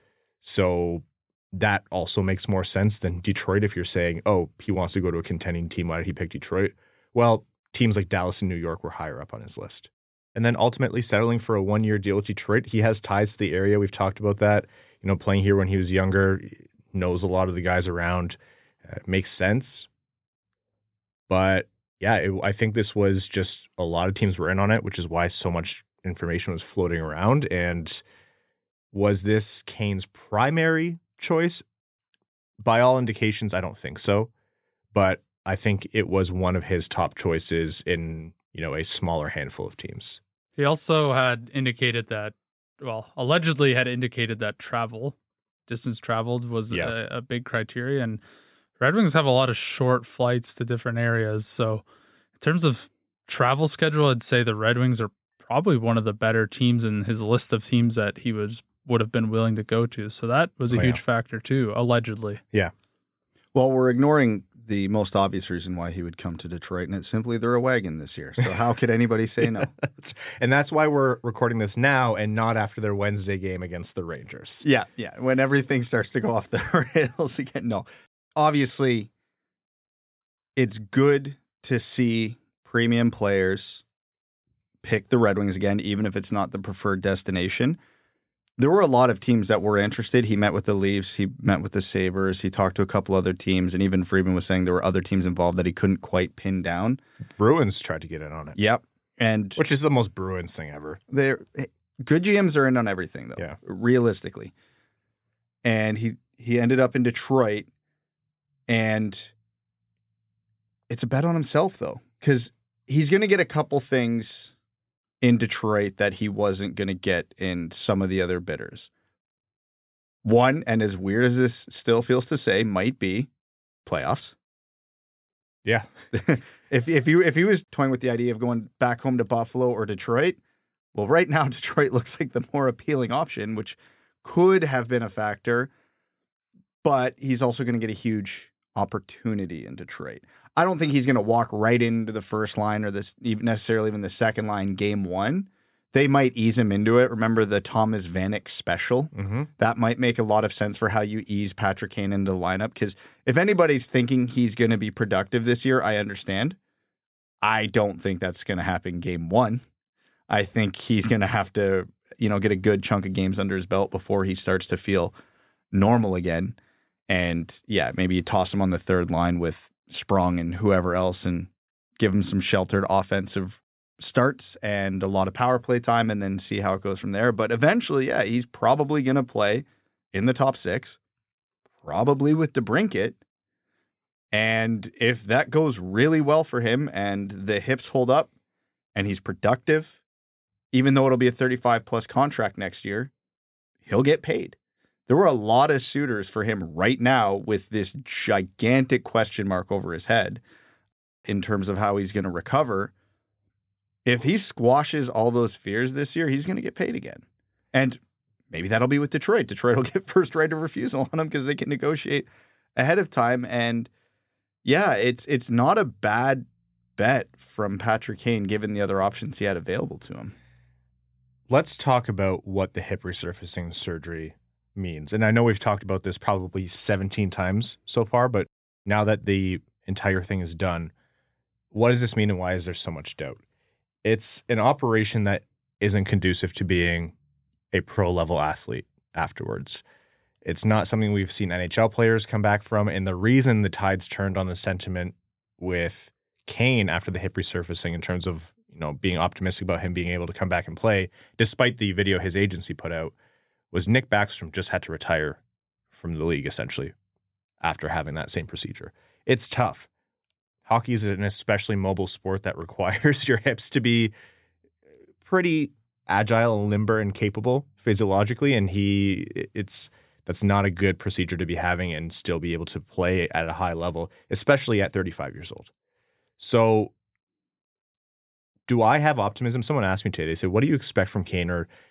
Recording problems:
high frequencies cut off; severe; nothing above 4 kHz

